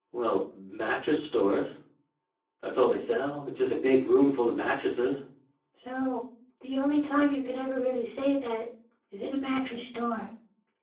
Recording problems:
off-mic speech; far
room echo; slight; dies away in 0.4 s
phone-call audio

